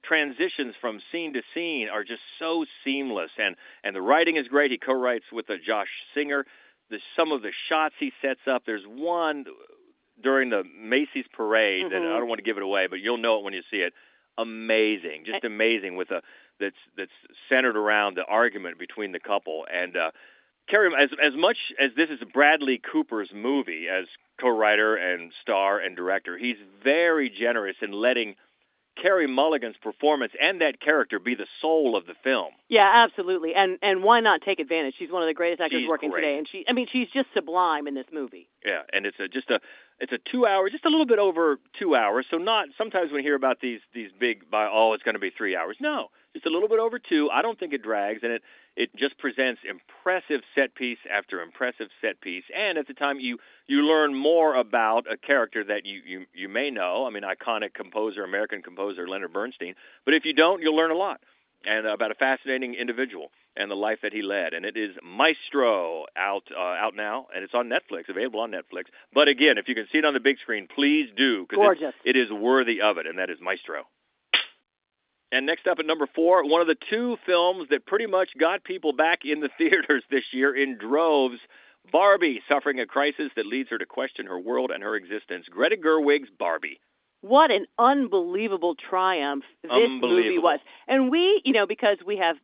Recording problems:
phone-call audio; nothing above 3.5 kHz

